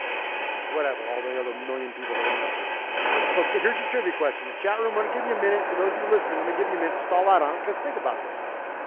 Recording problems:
phone-call audio
traffic noise; loud; throughout; 1 dB below the speech

